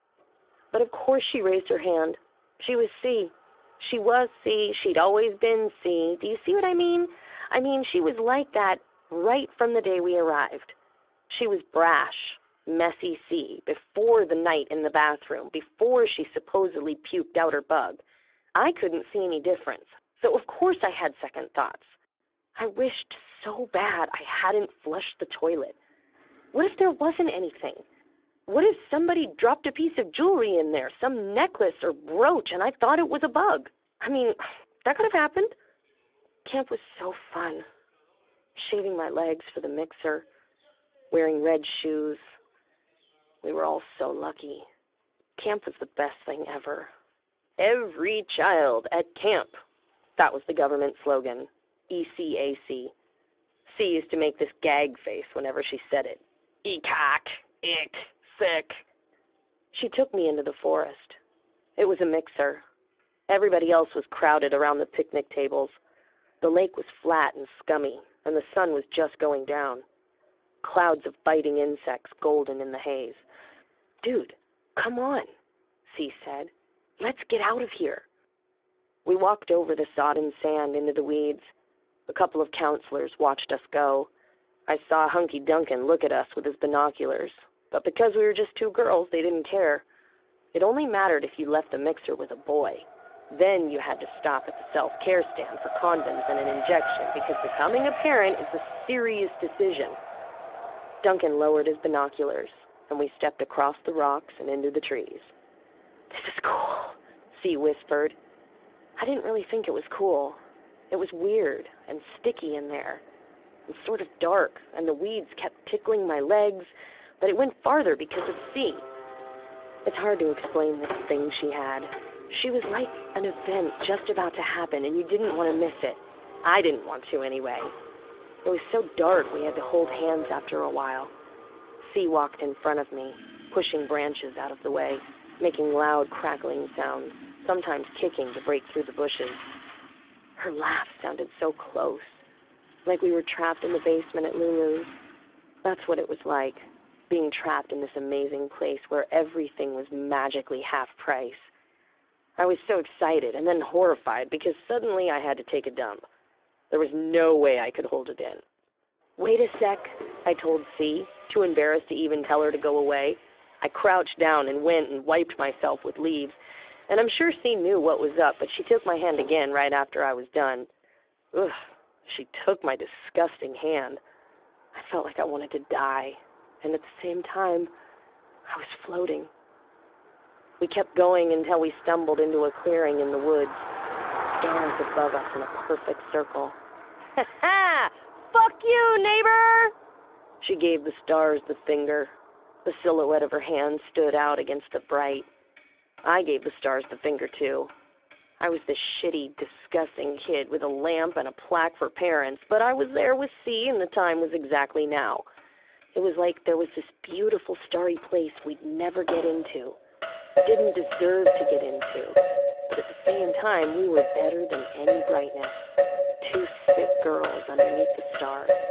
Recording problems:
phone-call audio
traffic noise; loud; throughout; 6 dB below the speech

